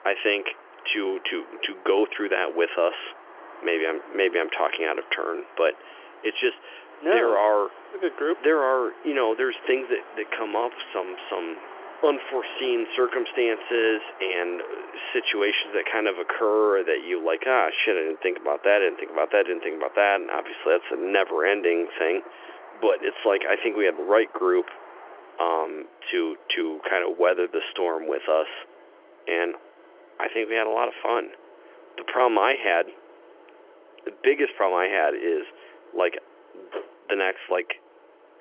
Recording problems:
phone-call audio; nothing above 3.5 kHz
traffic noise; faint; throughout; 20 dB below the speech

